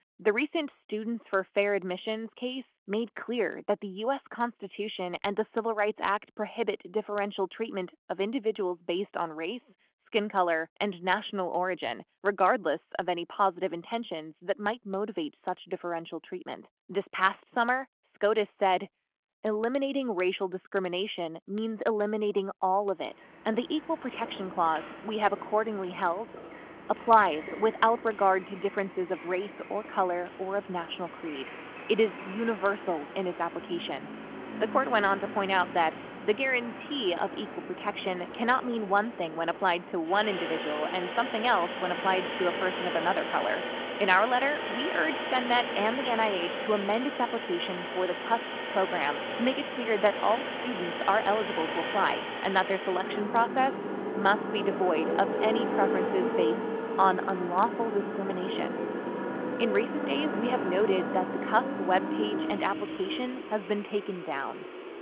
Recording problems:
phone-call audio
traffic noise; loud; from 23 s on; 5 dB below the speech

